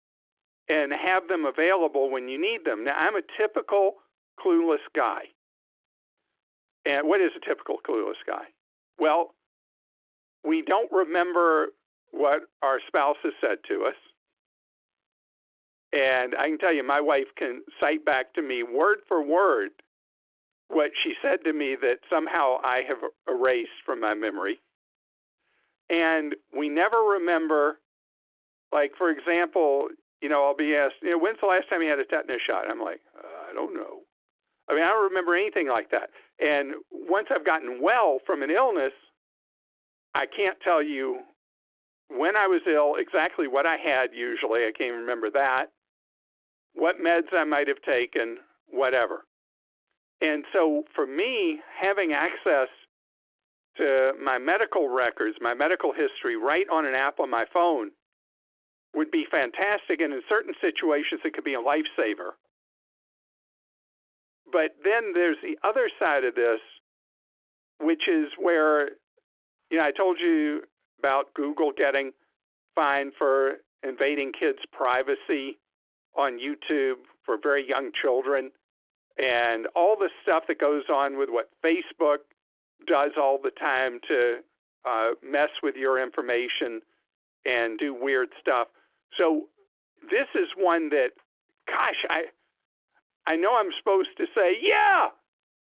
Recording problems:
phone-call audio

